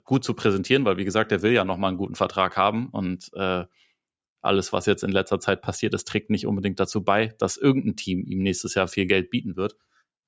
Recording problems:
high frequencies cut off; noticeable; nothing above 8 kHz

